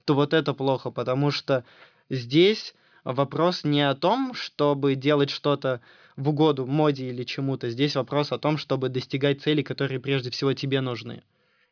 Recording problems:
high frequencies cut off; noticeable; nothing above 5.5 kHz

